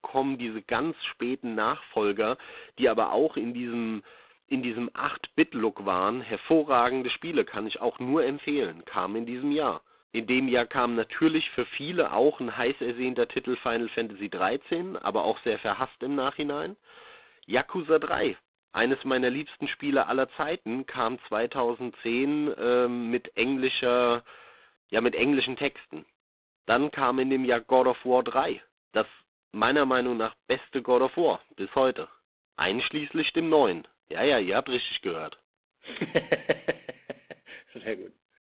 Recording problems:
phone-call audio; poor line; nothing above 3.5 kHz

